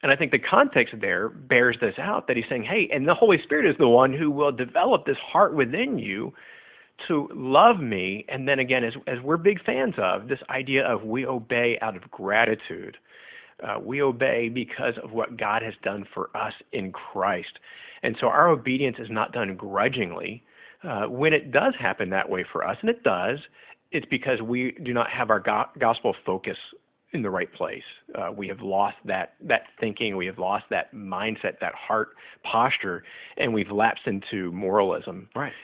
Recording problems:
phone-call audio

